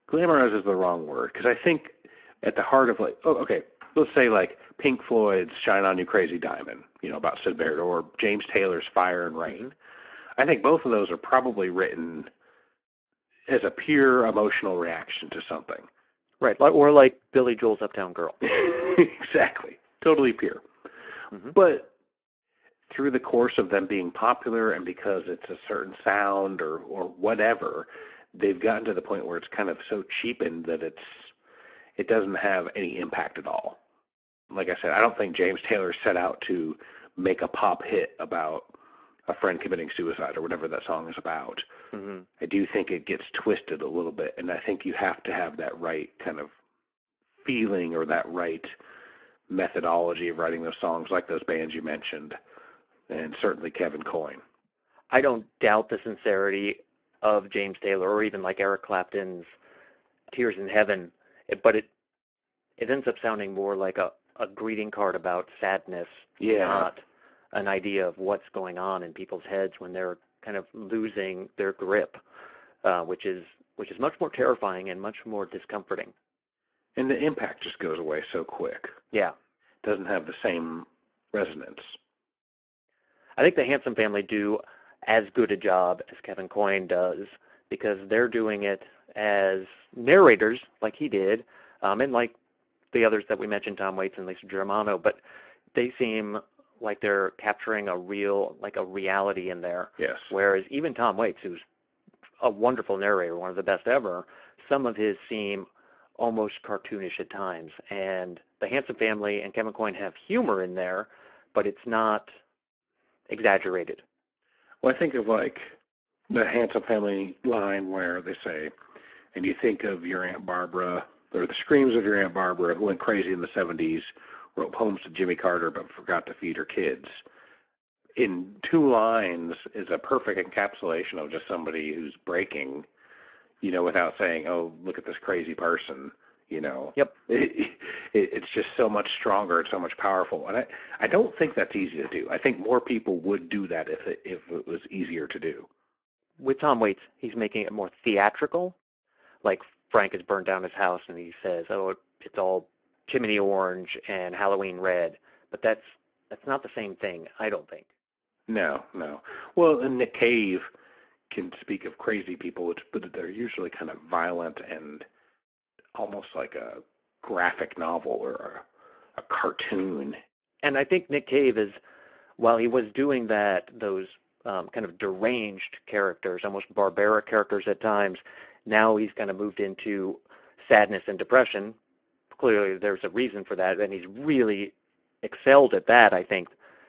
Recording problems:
phone-call audio

